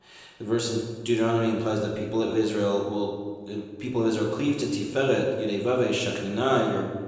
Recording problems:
room echo; noticeable; dies away in 1.2 s
high frequencies cut off; noticeable; nothing above 8 kHz
off-mic speech; somewhat distant

